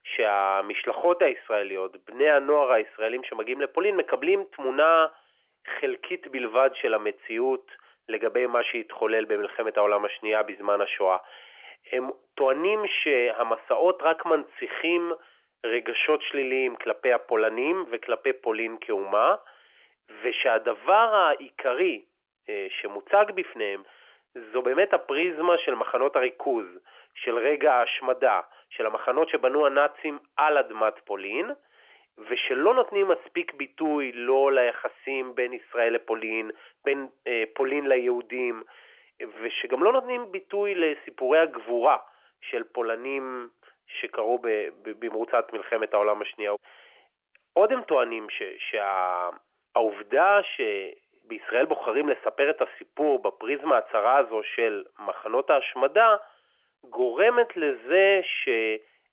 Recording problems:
phone-call audio; nothing above 3 kHz

